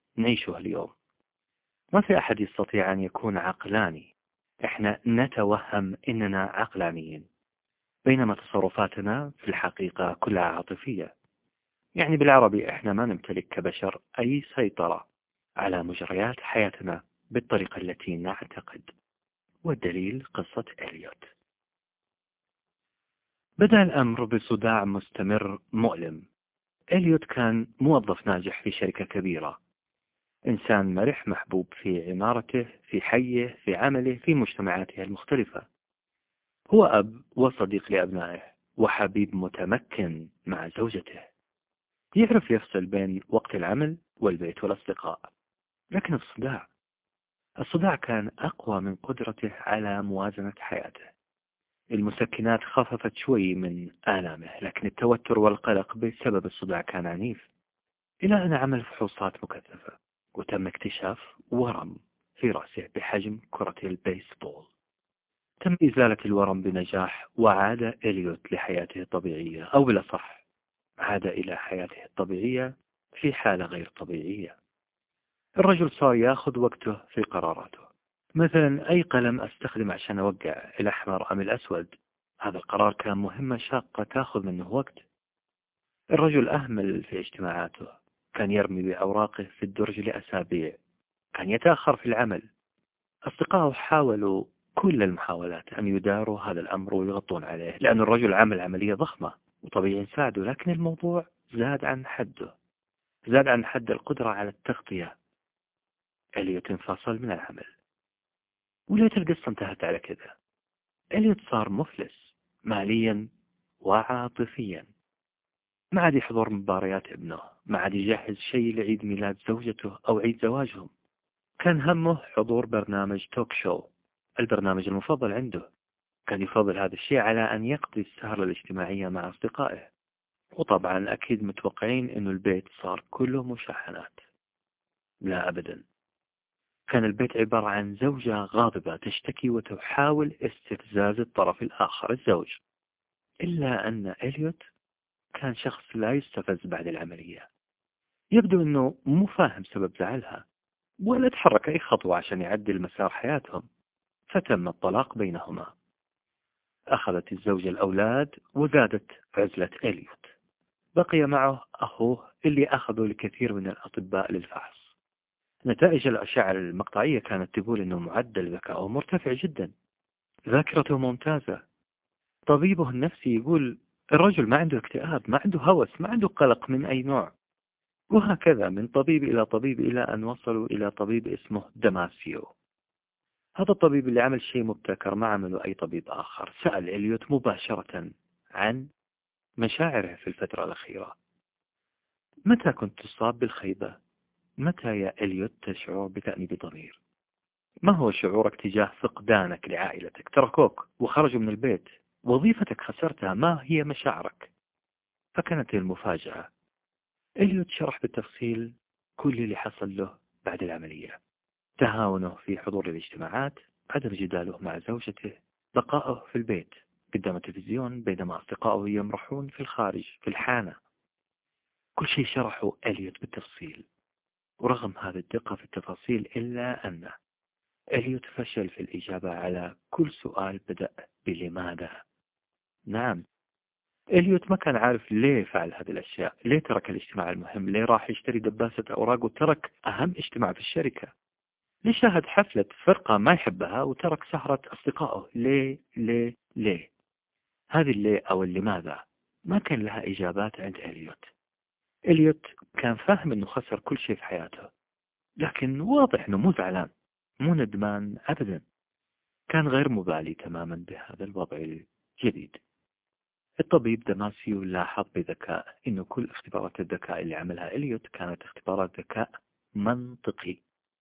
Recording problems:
phone-call audio; poor line

